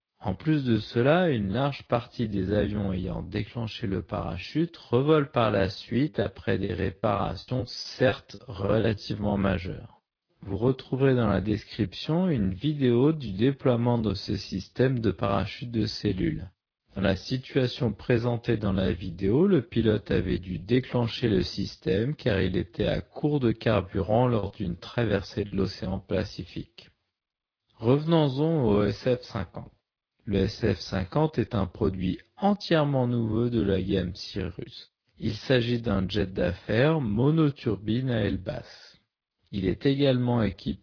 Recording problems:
wrong speed, natural pitch; too slow; 0.7 times normal speed
high frequencies cut off; noticeable; nothing above 5.5 kHz
garbled, watery; slightly
choppy; very; from 6 to 9 s and from 24 to 26 s; 17% of the speech affected

